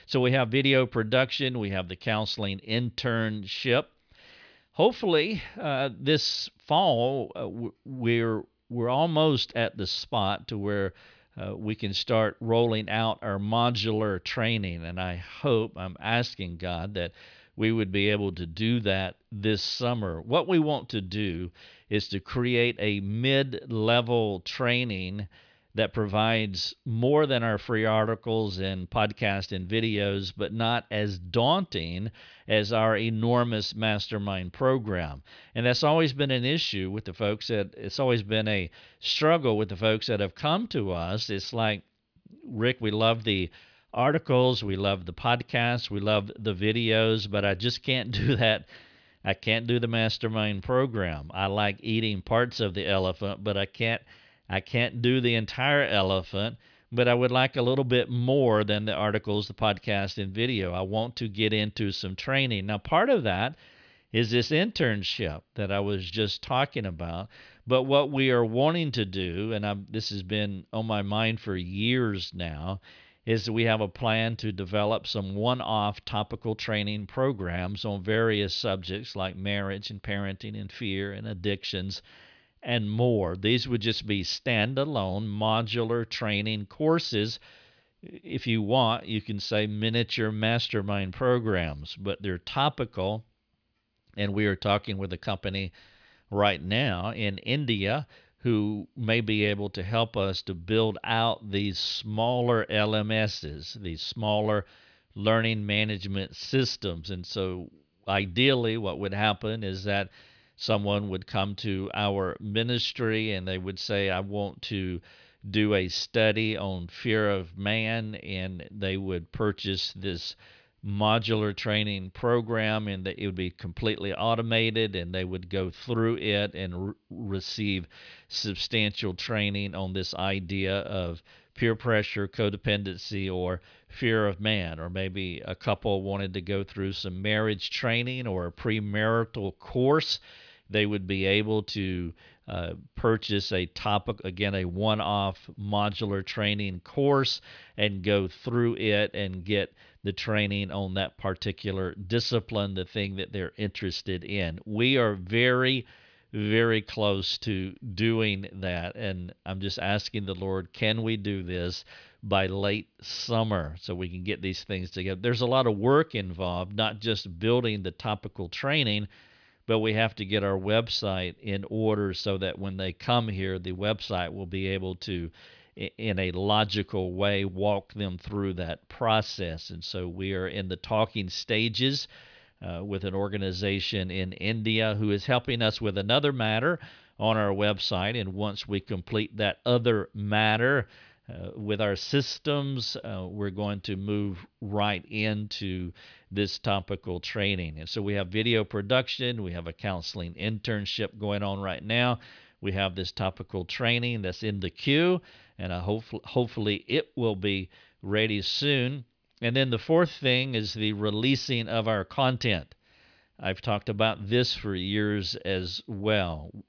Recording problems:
high frequencies cut off; noticeable; nothing above 5.5 kHz

